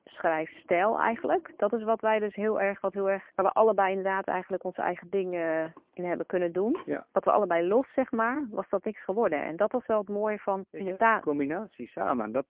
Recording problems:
phone-call audio; poor line
household noises; faint; until 8.5 s; 25 dB below the speech

